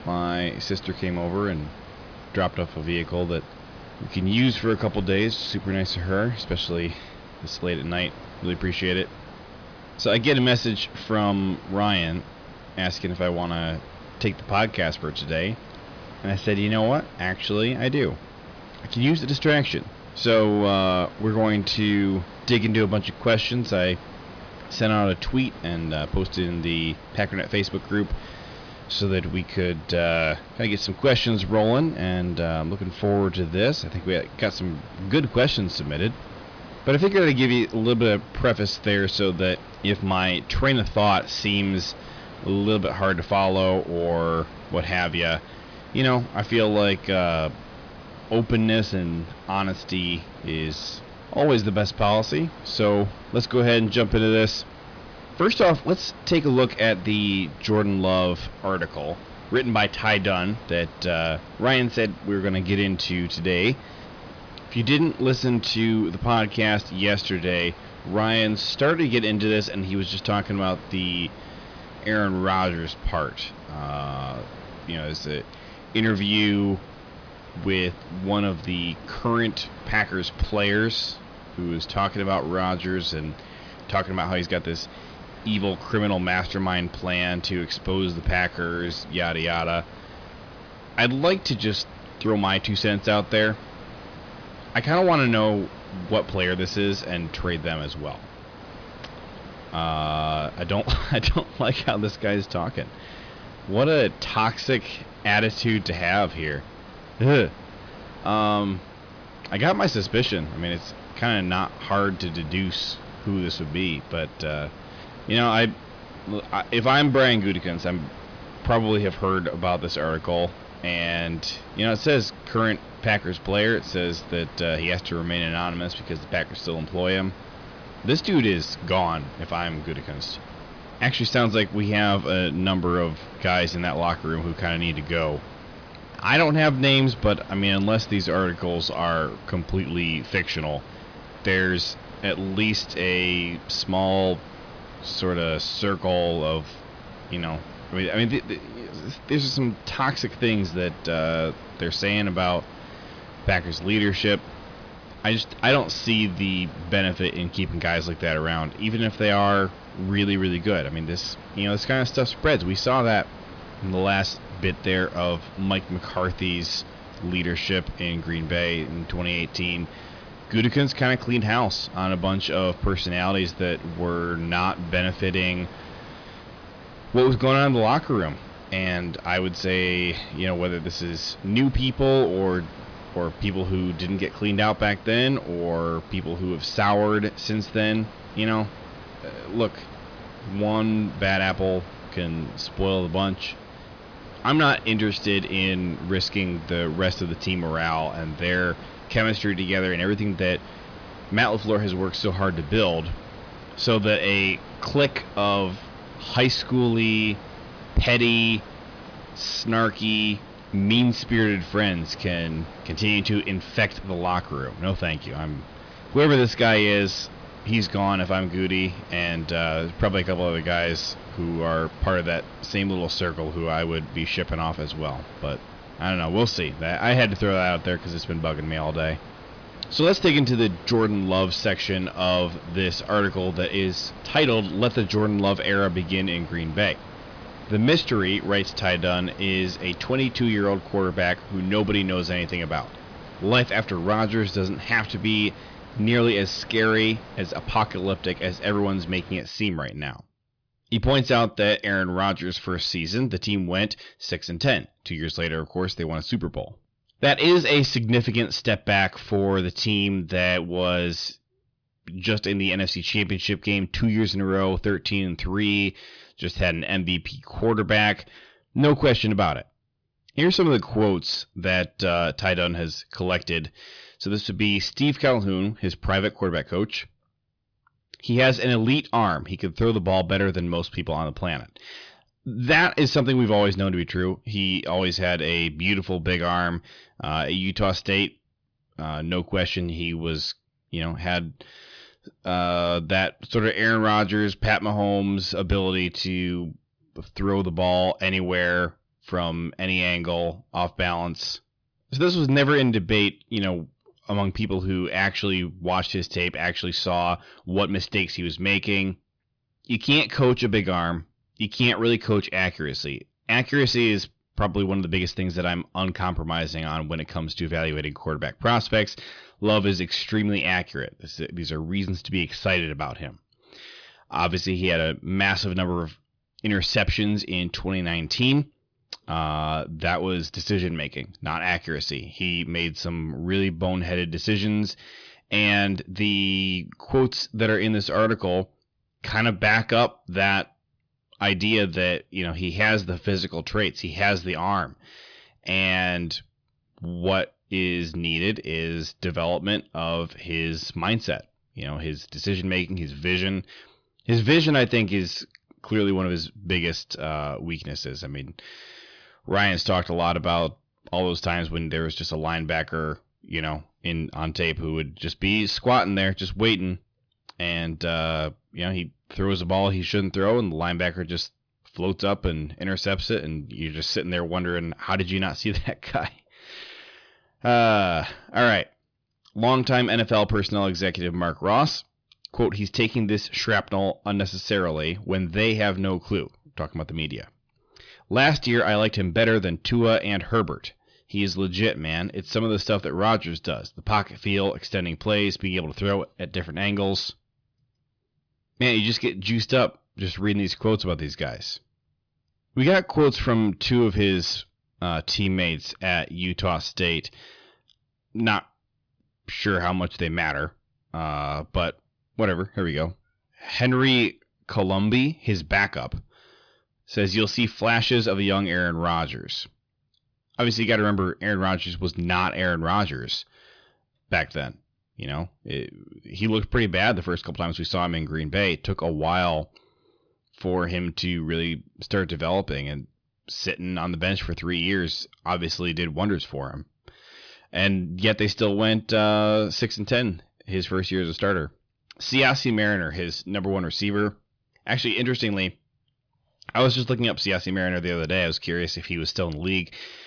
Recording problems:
high frequencies cut off; noticeable; nothing above 5.5 kHz
distortion; slight; 10 dB below the speech
hiss; noticeable; until 4:09; 20 dB below the speech

